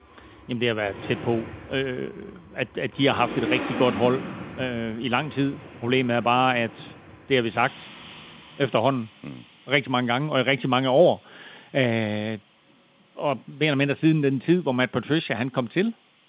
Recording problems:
phone-call audio; nothing above 3.5 kHz
traffic noise; noticeable; throughout; 15 dB below the speech

